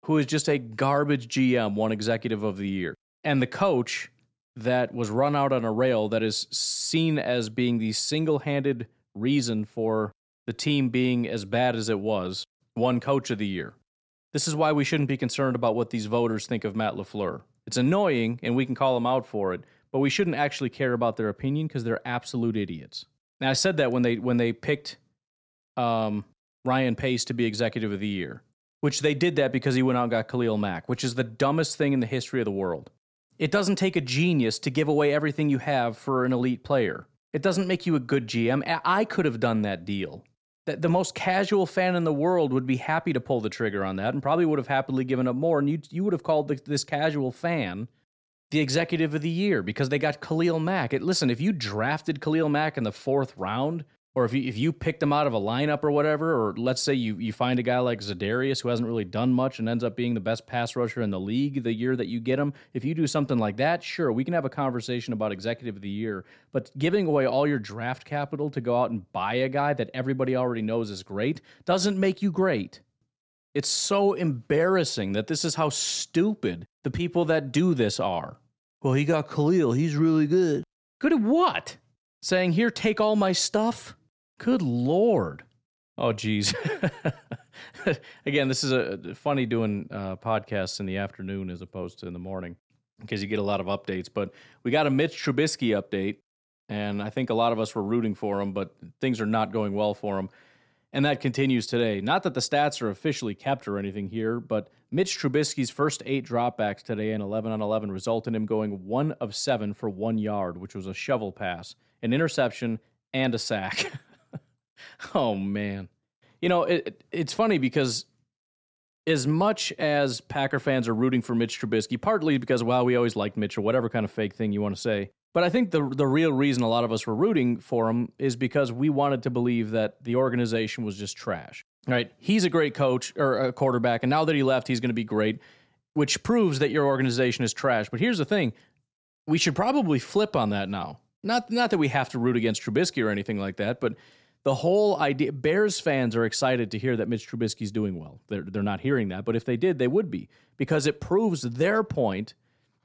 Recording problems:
high frequencies cut off; noticeable; nothing above 8 kHz

